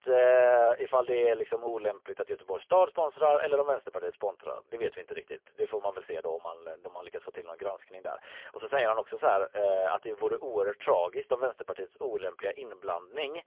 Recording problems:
phone-call audio; poor line; nothing above 3.5 kHz

